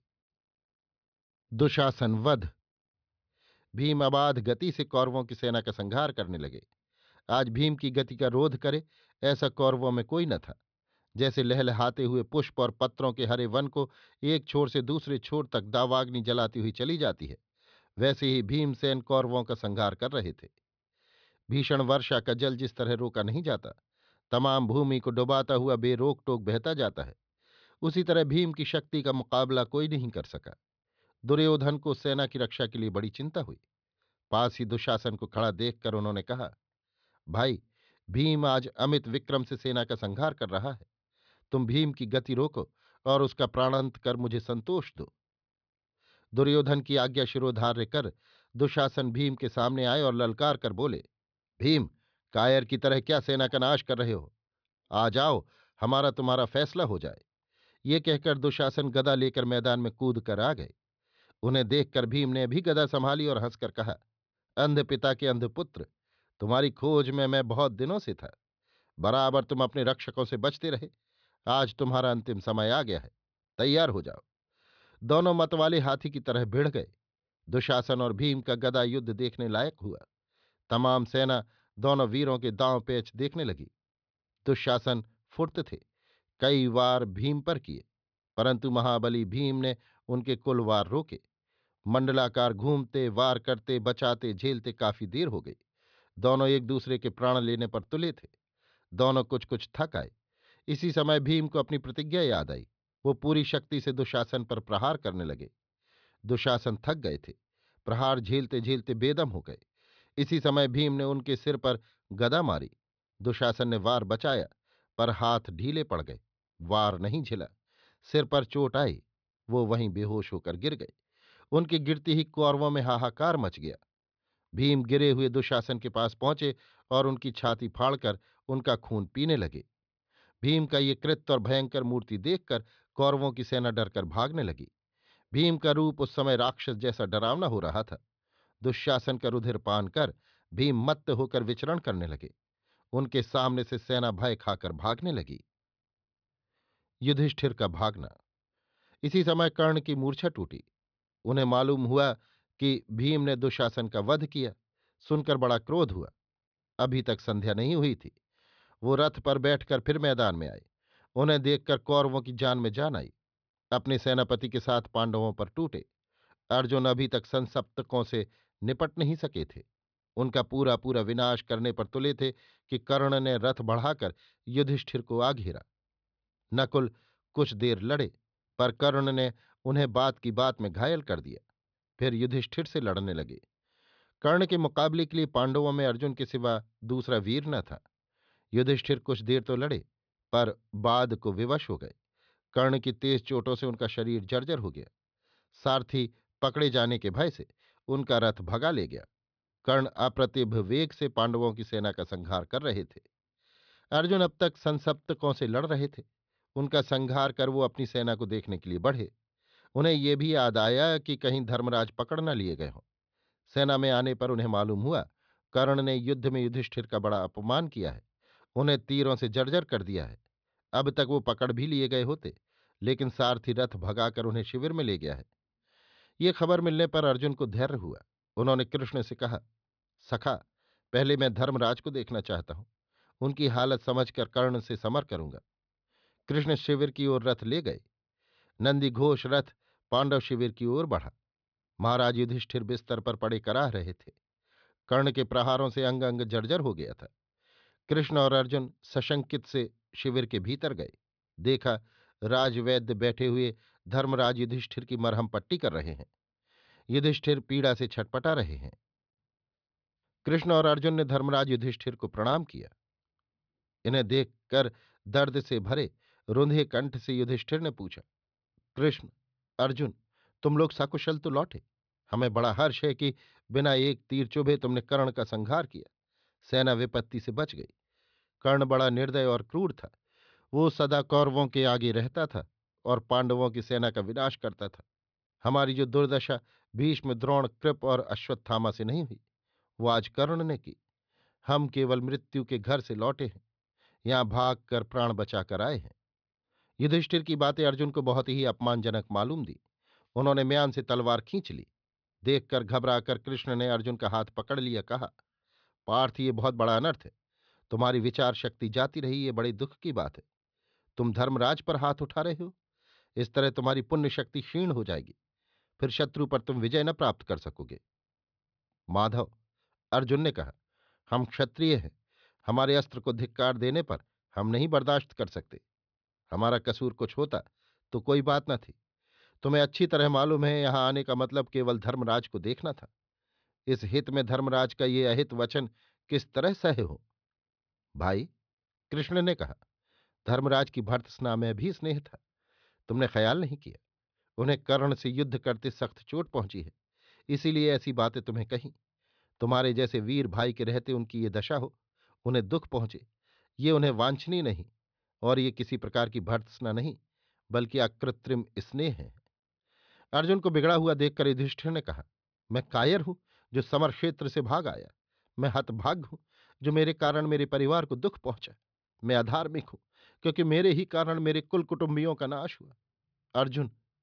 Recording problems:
high frequencies cut off; noticeable; nothing above 5.5 kHz

